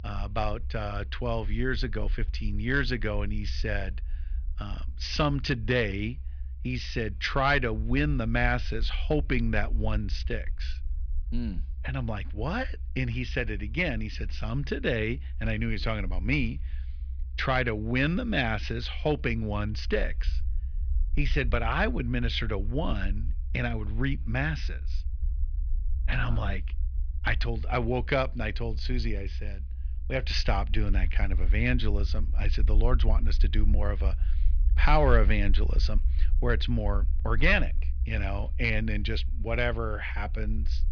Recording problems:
high frequencies cut off; noticeable; nothing above 5.5 kHz
low rumble; faint; throughout; 25 dB below the speech

